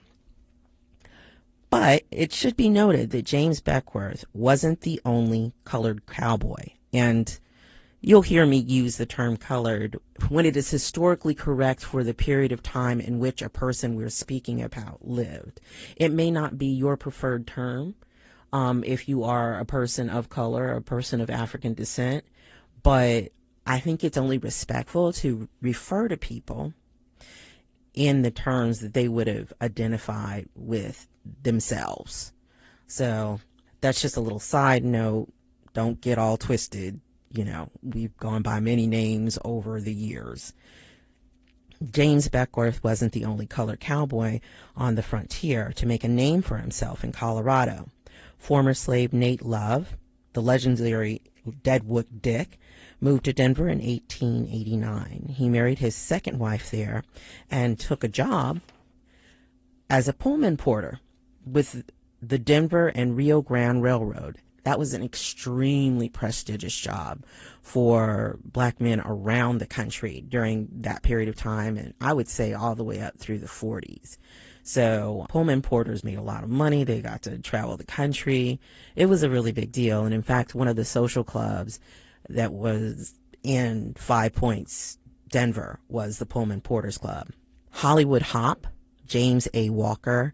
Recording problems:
garbled, watery; slightly; nothing above 7.5 kHz
high frequencies cut off; slight

